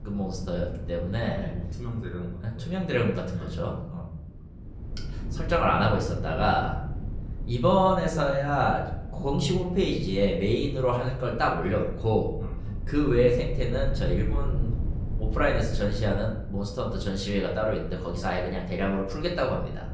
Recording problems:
off-mic speech; far
high frequencies cut off; noticeable; nothing above 8 kHz
room echo; slight; dies away in 0.6 s
wind noise on the microphone; occasional gusts; 25 dB below the speech
low rumble; faint; from 5 s on; 25 dB below the speech

